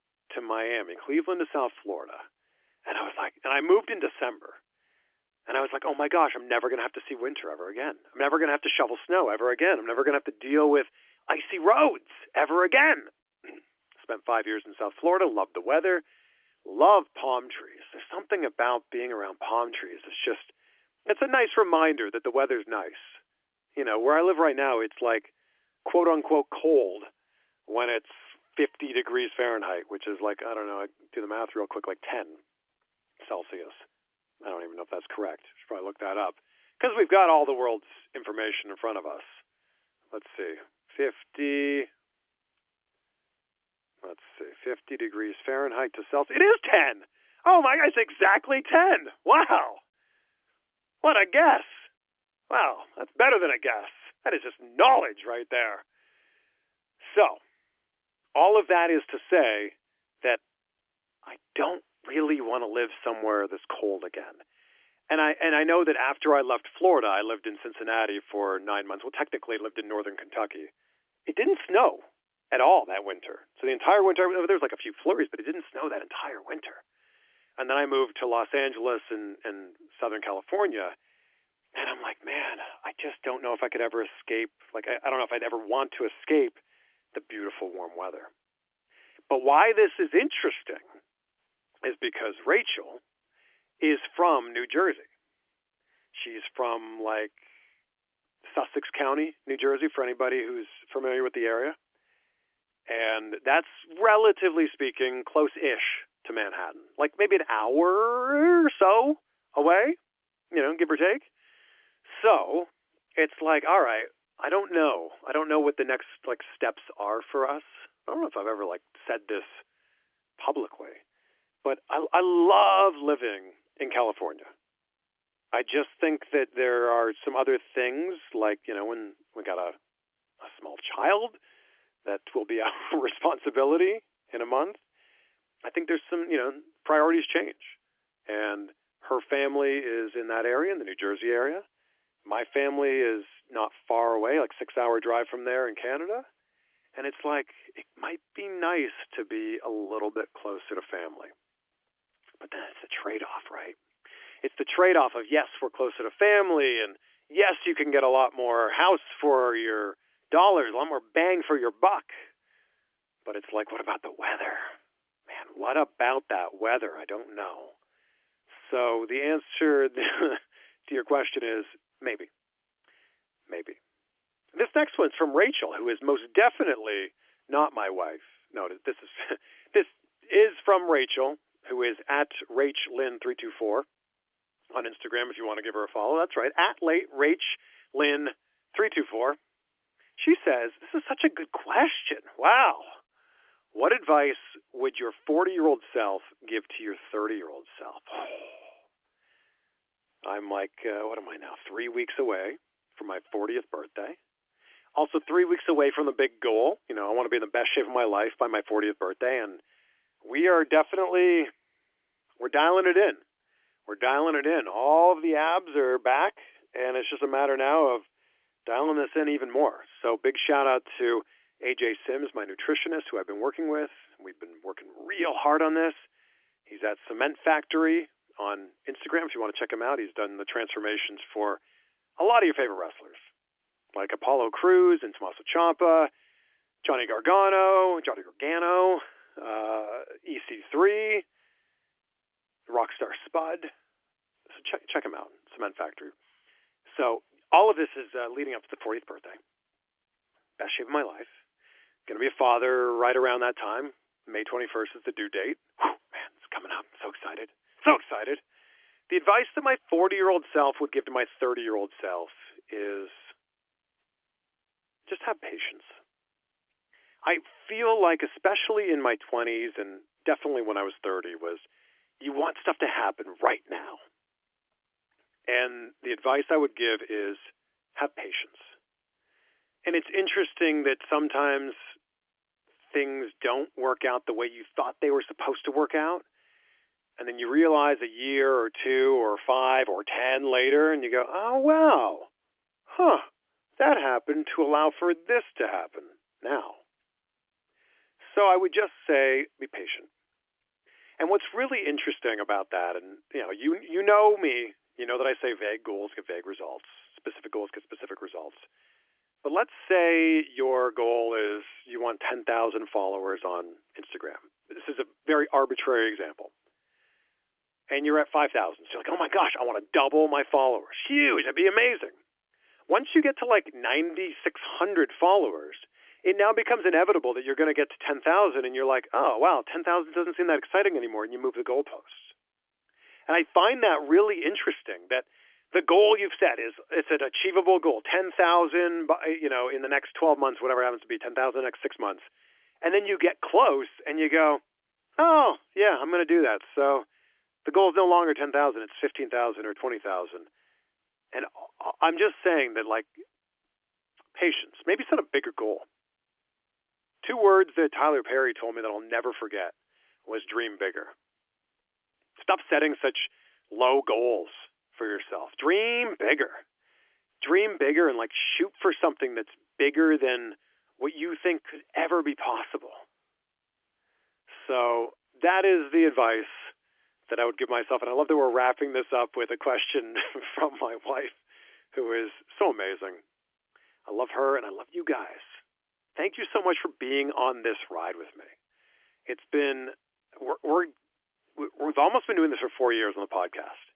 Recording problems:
phone-call audio; nothing above 3.5 kHz

